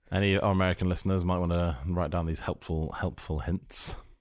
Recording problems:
high frequencies cut off; severe; nothing above 4 kHz

